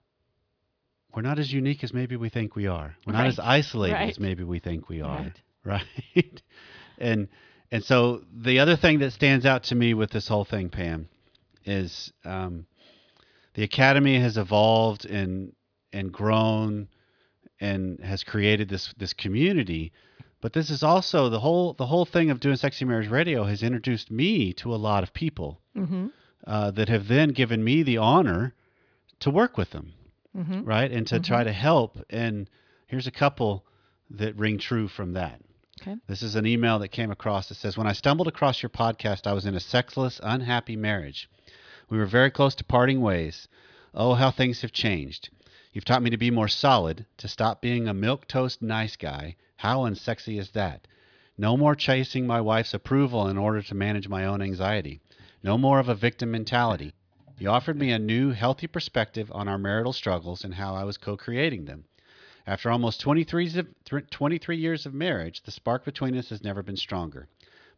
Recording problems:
high frequencies cut off; noticeable; nothing above 5.5 kHz

